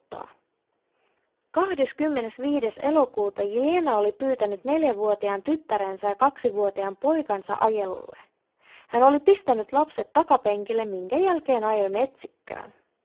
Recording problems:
phone-call audio; poor line

